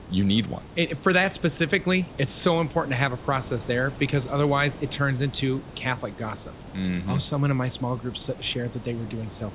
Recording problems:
high frequencies cut off; severe; nothing above 4 kHz
hiss; noticeable; throughout; 15 dB below the speech

